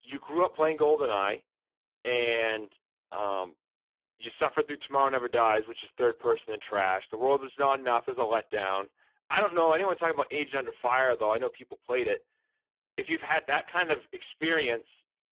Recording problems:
phone-call audio; poor line; nothing above 3.5 kHz

